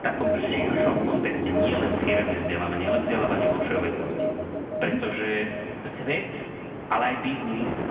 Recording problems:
off-mic speech; far
room echo; noticeable; dies away in 1.9 s
phone-call audio; nothing above 3 kHz
wind noise on the microphone; heavy; 7 dB below the speech
alarms or sirens; loud; throughout; 2 dB below the speech
rain or running water; loud; throughout; 3 dB below the speech

